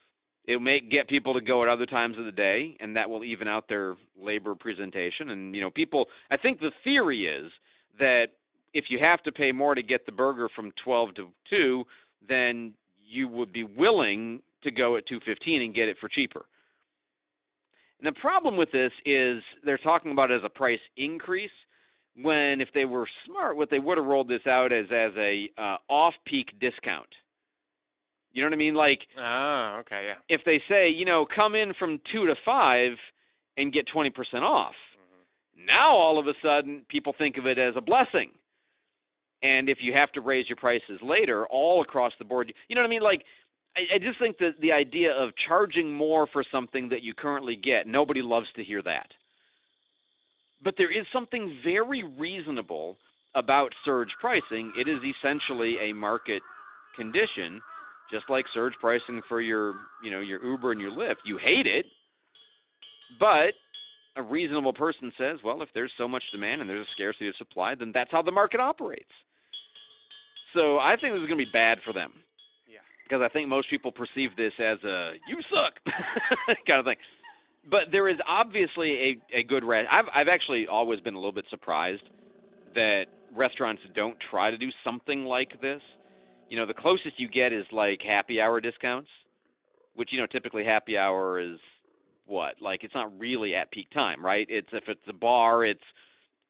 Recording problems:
phone-call audio; nothing above 3.5 kHz
animal sounds; faint; from 44 s on; 25 dB below the speech

